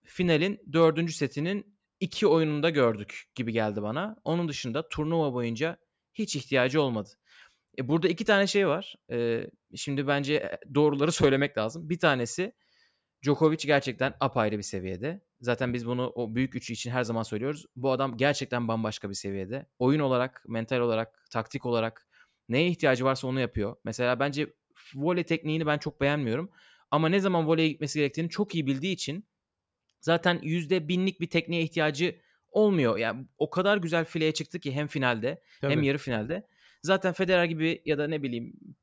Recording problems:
high frequencies cut off; noticeable; nothing above 8 kHz

